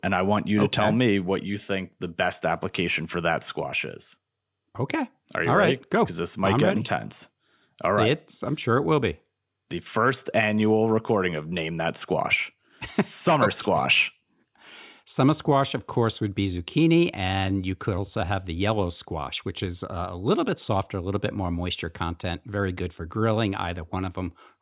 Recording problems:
high frequencies cut off; severe; nothing above 4 kHz

